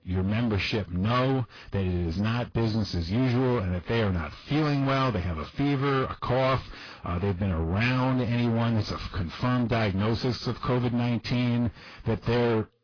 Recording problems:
distortion; heavy; 7 dB below the speech
high frequencies cut off; noticeable; nothing above 5 kHz
garbled, watery; slightly

